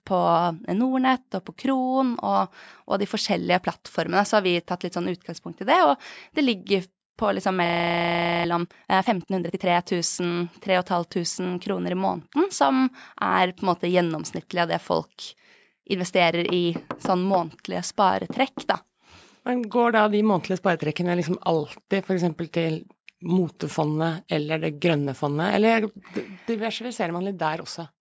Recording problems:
high frequencies cut off; noticeable; nothing above 8 kHz
audio freezing; at 7.5 s for 1 s
door banging; noticeable; from 16 to 20 s; peak 9 dB below the speech

